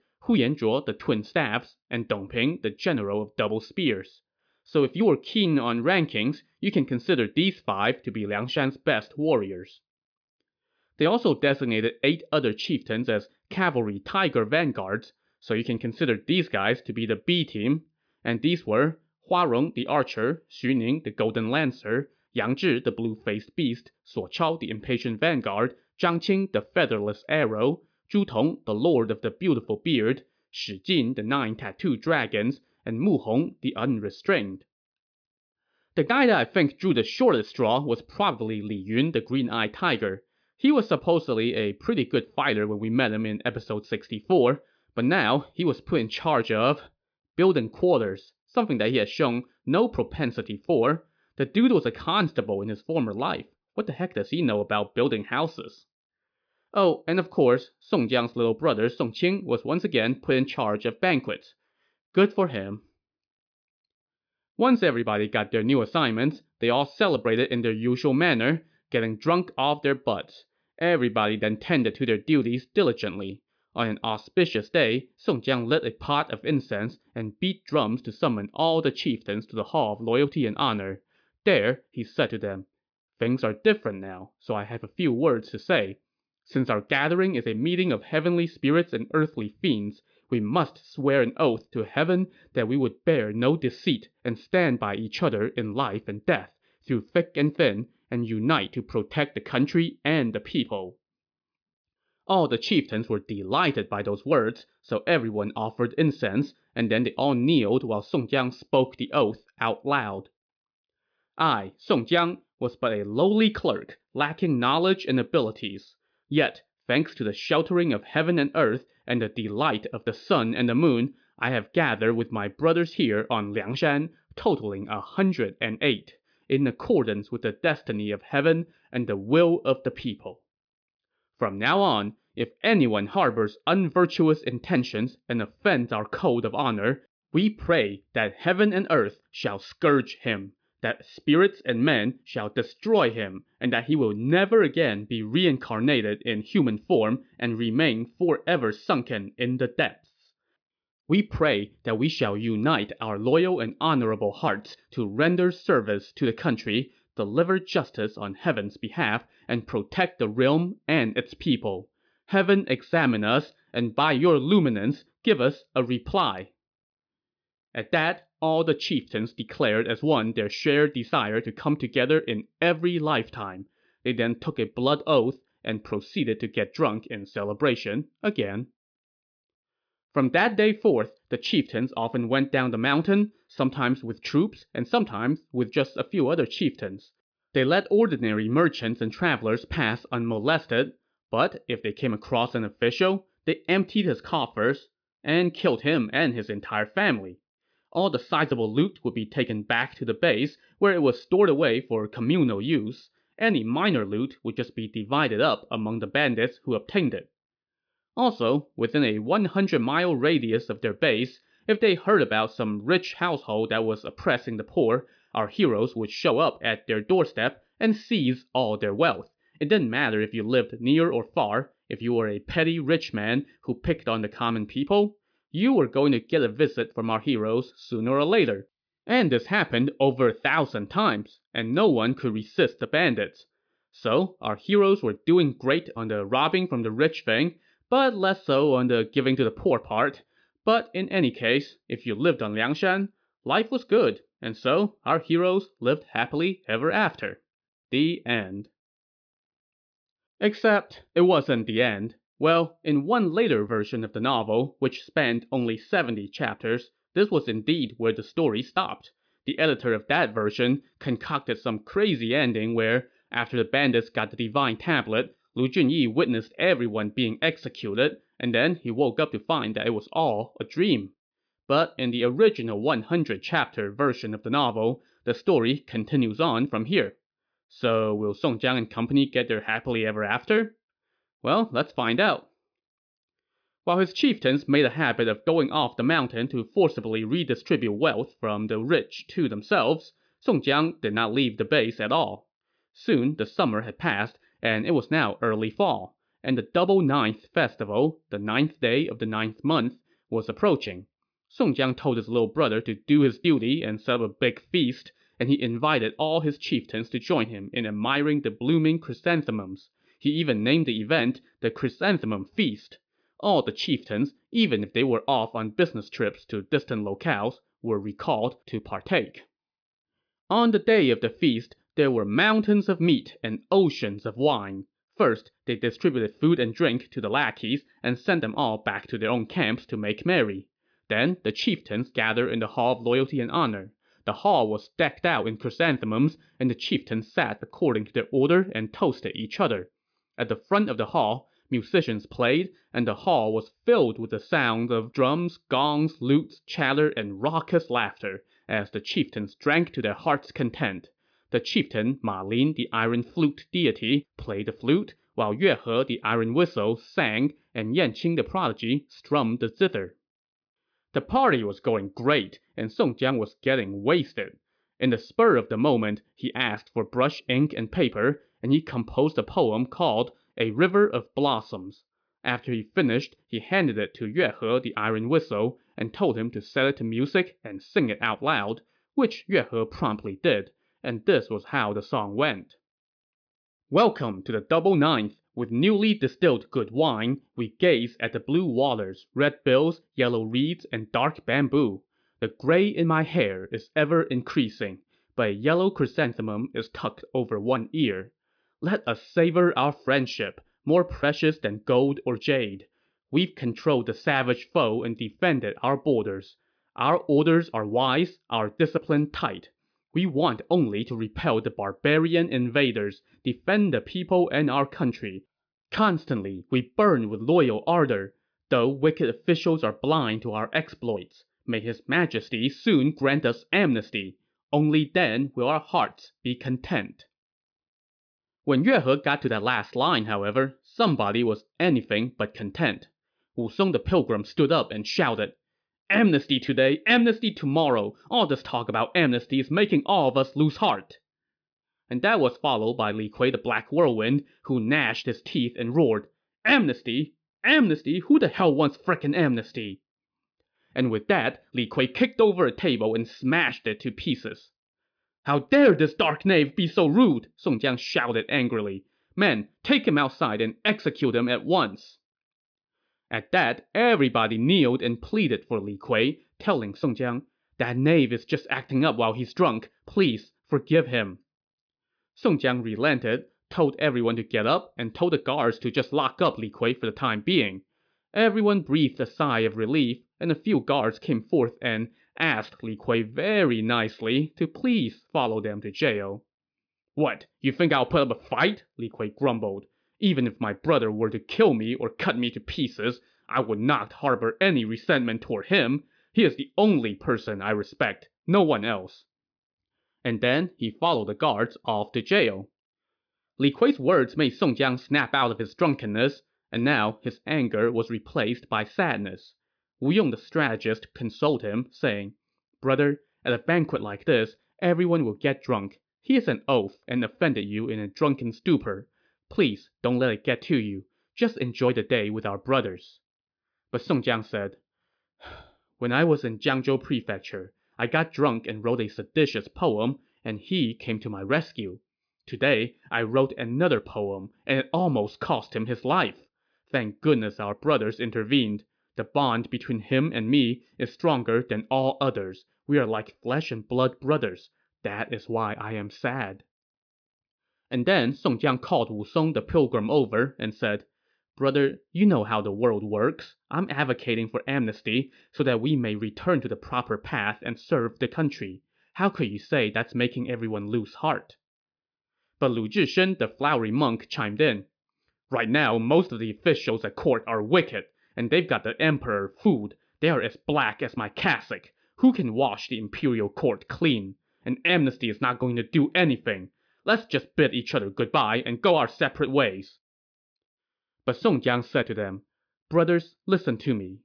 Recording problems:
high frequencies cut off; noticeable; nothing above 5.5 kHz

